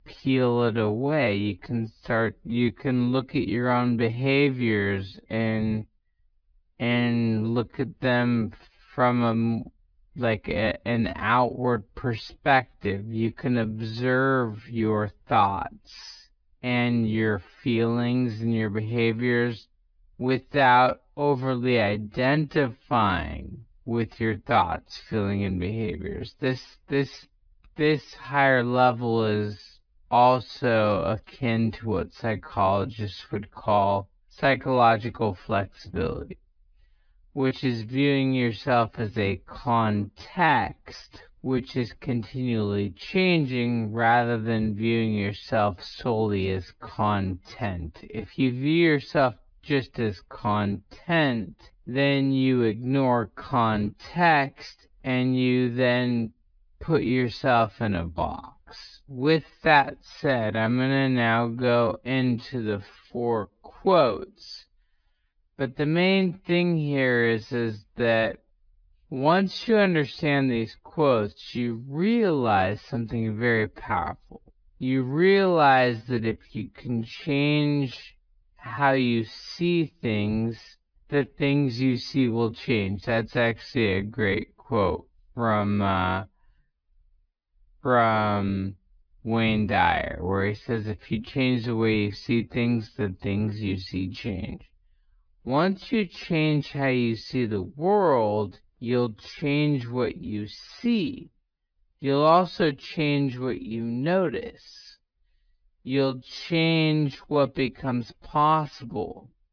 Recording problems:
wrong speed, natural pitch; too slow; 0.5 times normal speed
high frequencies cut off; noticeable; nothing above 5.5 kHz

